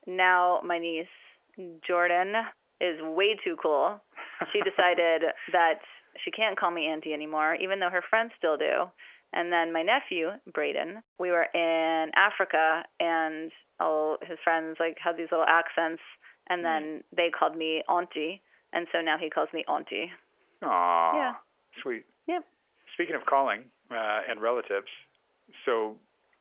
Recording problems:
phone-call audio; nothing above 3 kHz

